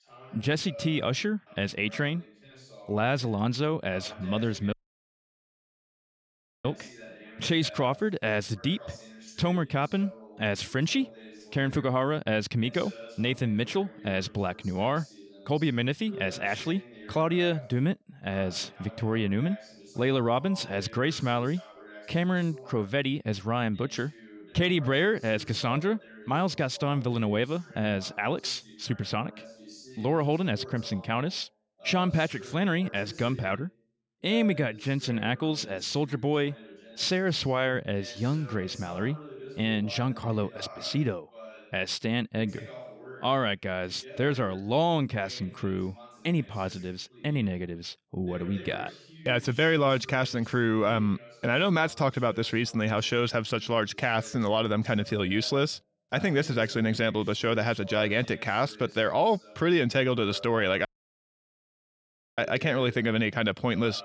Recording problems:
high frequencies cut off; noticeable; nothing above 8 kHz
voice in the background; noticeable; throughout; 20 dB below the speech
audio cutting out; at 4.5 s for 2 s and at 1:01 for 1.5 s

